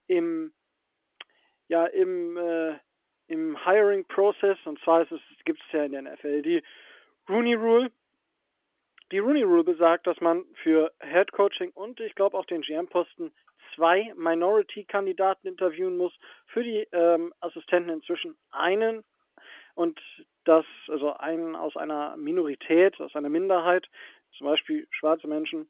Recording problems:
phone-call audio; nothing above 3.5 kHz

